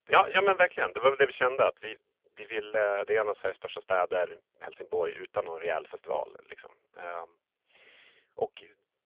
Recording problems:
phone-call audio; poor line; nothing above 3 kHz

